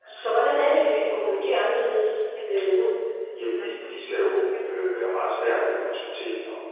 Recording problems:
room echo; strong; dies away in 2 s
off-mic speech; far
phone-call audio
background chatter; faint; throughout; 2 voices, 20 dB below the speech

